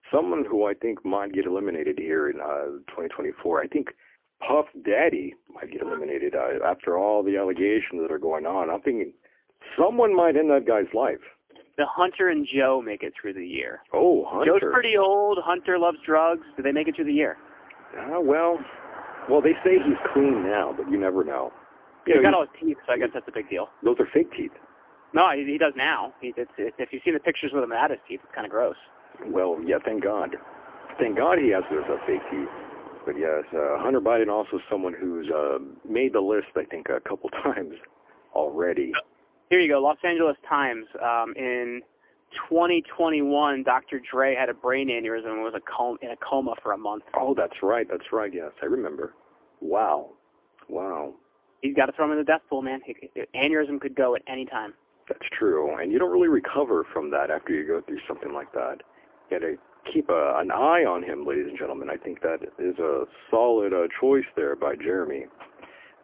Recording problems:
phone-call audio; poor line; nothing above 3 kHz
traffic noise; noticeable; throughout; 20 dB below the speech

